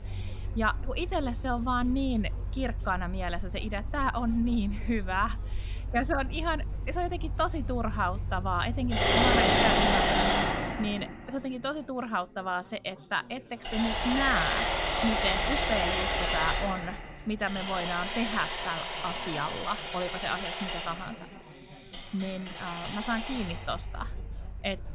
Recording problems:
high frequencies cut off; severe; nothing above 4 kHz
machinery noise; very loud; throughout; 1 dB above the speech
background chatter; noticeable; throughout; 4 voices, 20 dB below the speech

